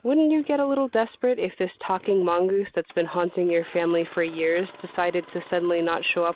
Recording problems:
phone-call audio; nothing above 4 kHz
traffic noise; faint; throughout; 25 dB below the speech

